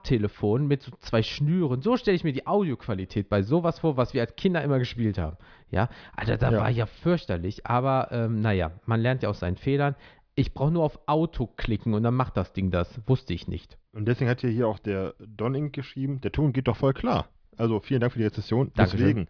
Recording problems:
high frequencies cut off; noticeable; nothing above 5.5 kHz

